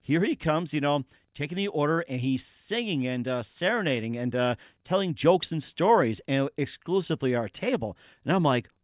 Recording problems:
high frequencies cut off; severe; nothing above 4 kHz

